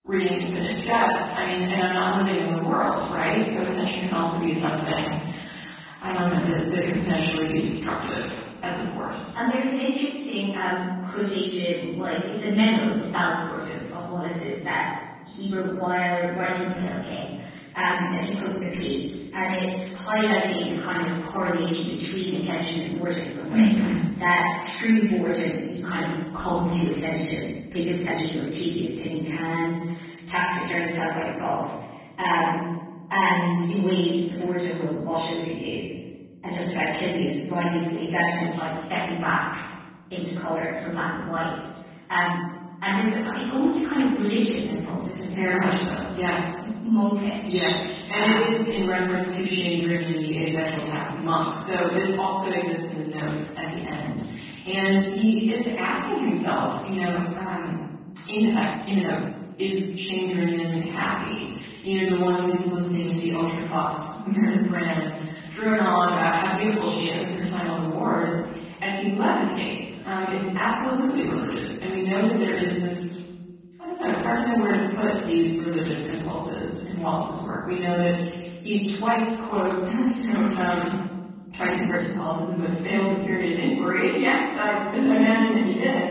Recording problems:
room echo; strong; dies away in 1.2 s
off-mic speech; far
high frequencies cut off; severe; nothing above 4 kHz
garbled, watery; slightly
uneven, jittery; strongly; from 1.5 s to 1:22

